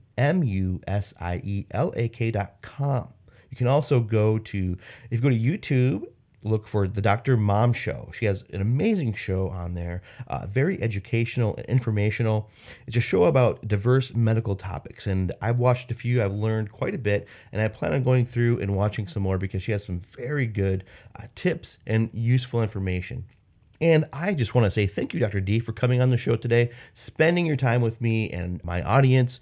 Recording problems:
high frequencies cut off; severe; nothing above 4 kHz

